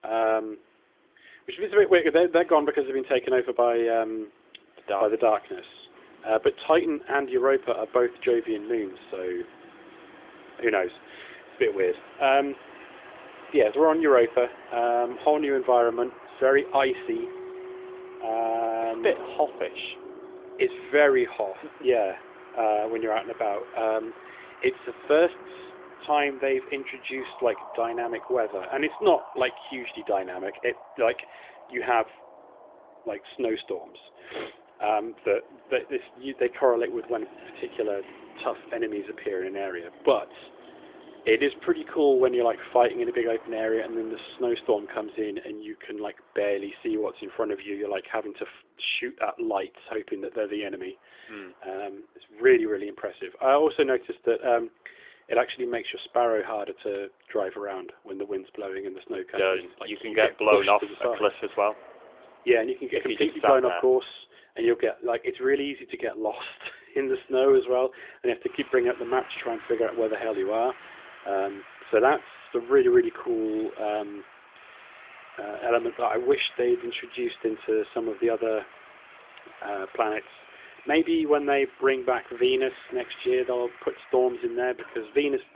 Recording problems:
phone-call audio; nothing above 3.5 kHz
traffic noise; faint; throughout; 20 dB below the speech

